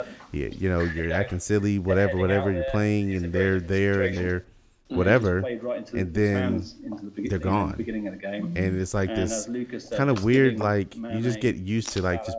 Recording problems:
high frequencies cut off; noticeable; nothing above 8 kHz
voice in the background; loud; throughout; 8 dB below the speech

